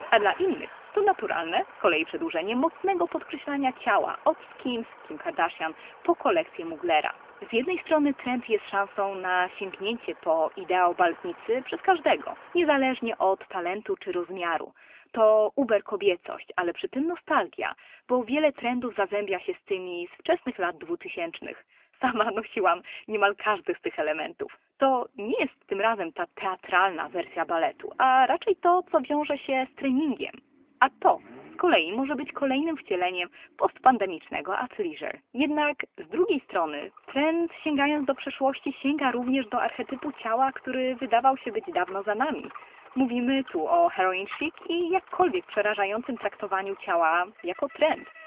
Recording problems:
phone-call audio; nothing above 3 kHz
traffic noise; faint; throughout; 20 dB below the speech

